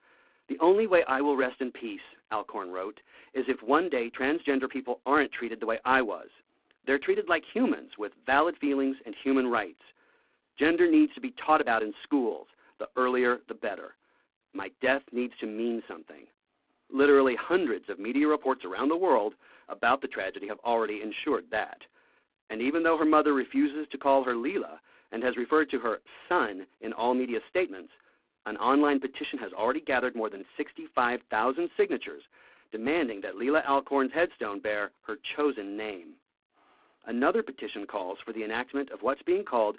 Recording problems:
phone-call audio; poor line; nothing above 4 kHz

